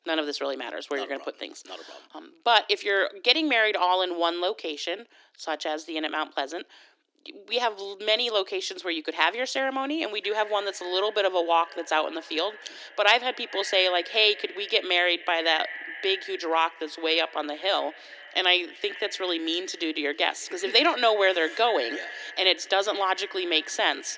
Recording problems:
echo of what is said; noticeable; from 10 s on; 210 ms later, 15 dB below the speech
thin; somewhat; fading below 300 Hz
high frequencies cut off; noticeable; nothing above 8 kHz

